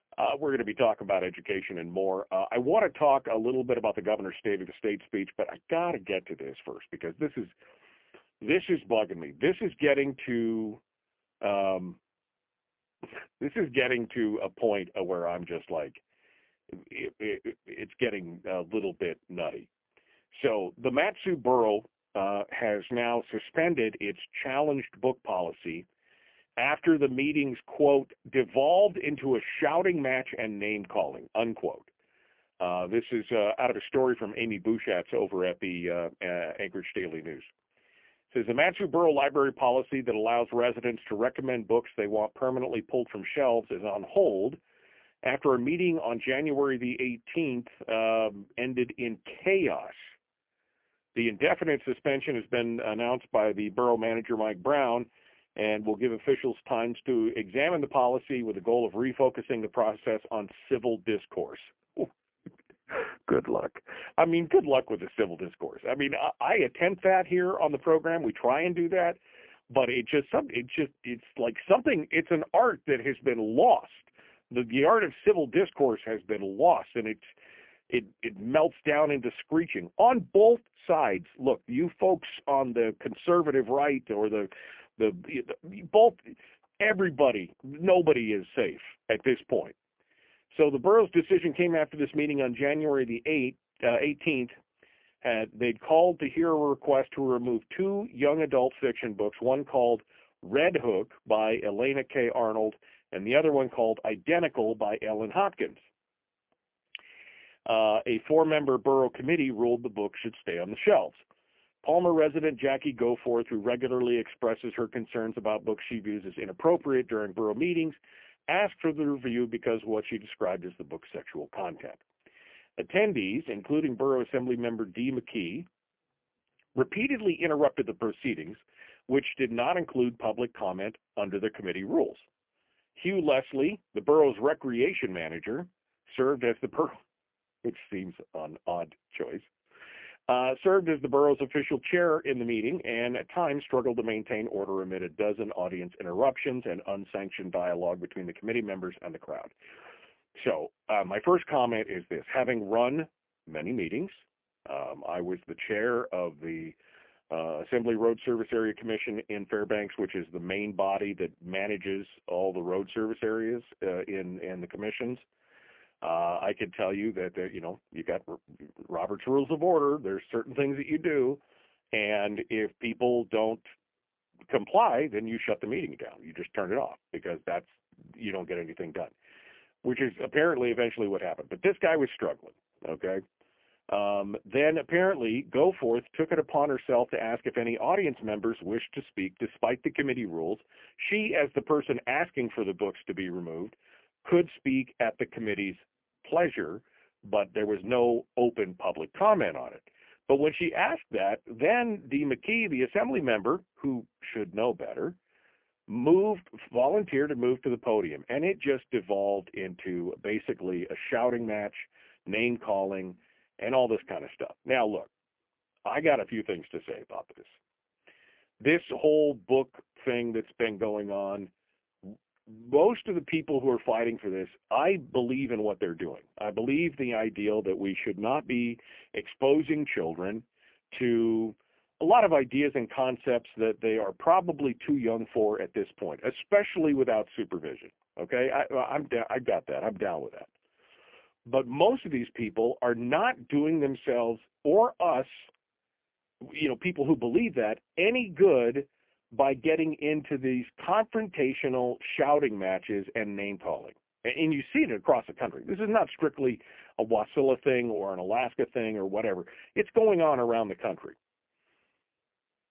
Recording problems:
phone-call audio; poor line; nothing above 3 kHz

